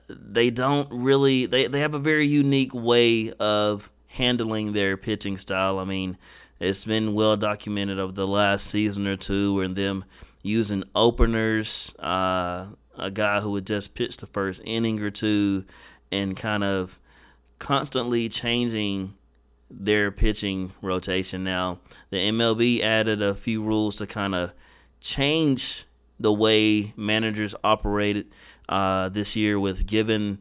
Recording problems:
high frequencies cut off; severe; nothing above 4 kHz

